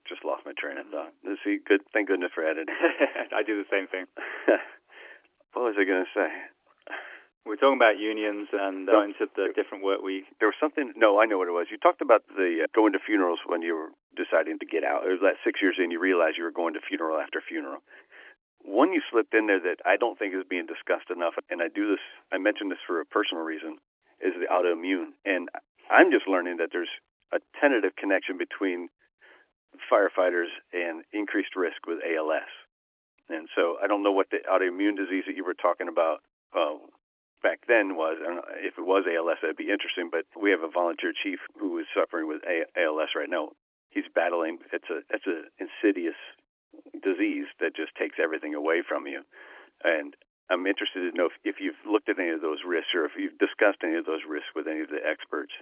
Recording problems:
phone-call audio; nothing above 3.5 kHz

